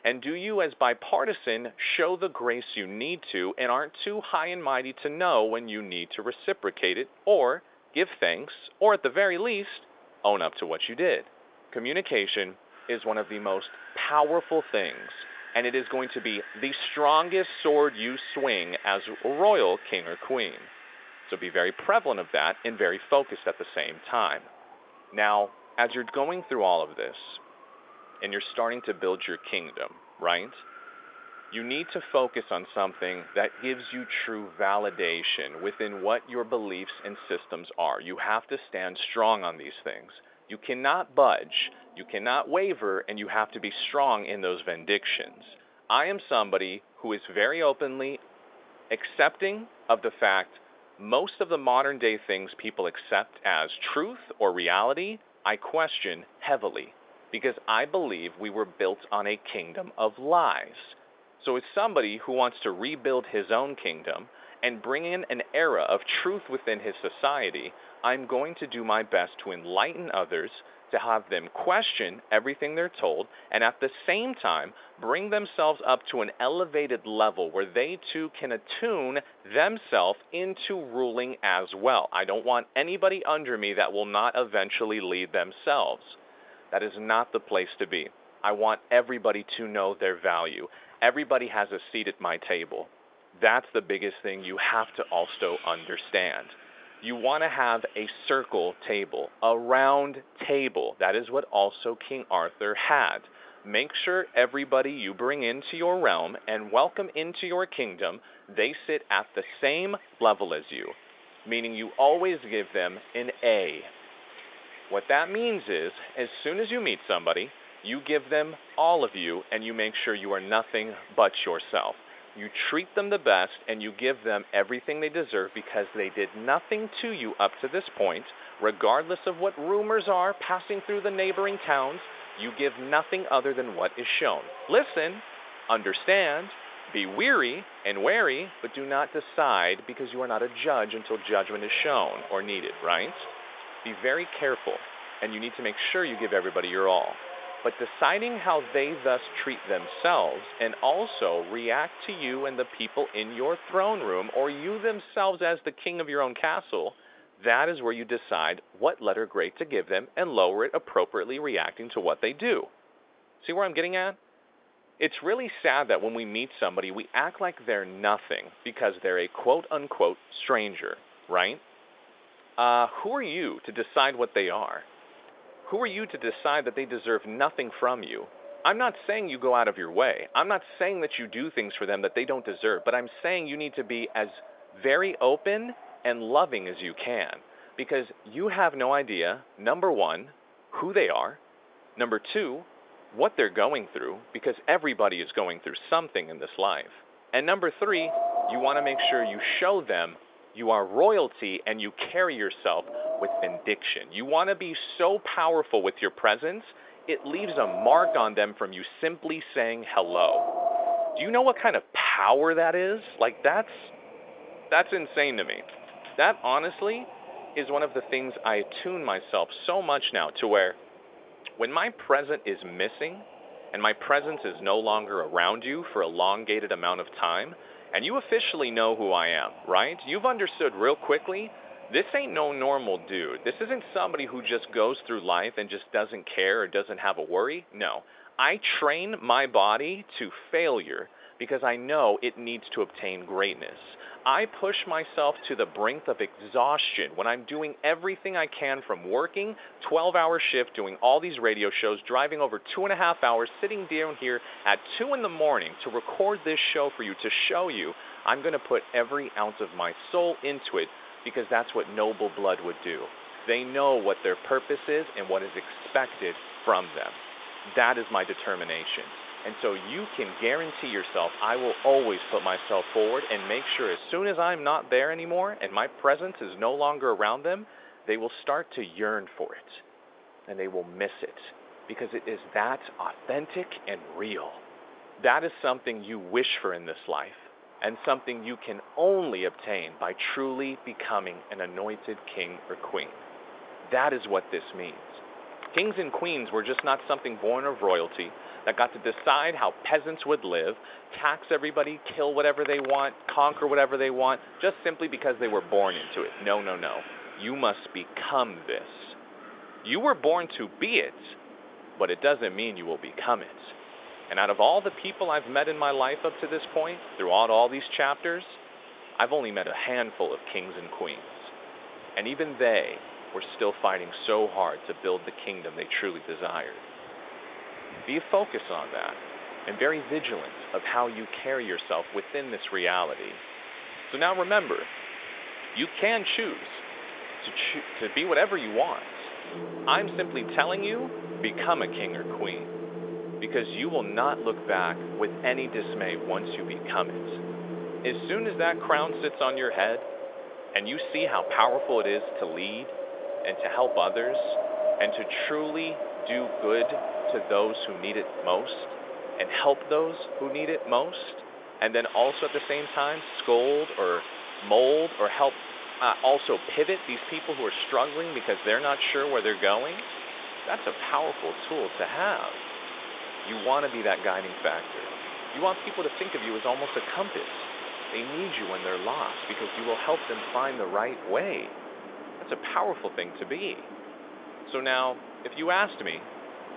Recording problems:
phone-call audio; nothing above 3.5 kHz
wind in the background; noticeable; throughout; 10 dB below the speech

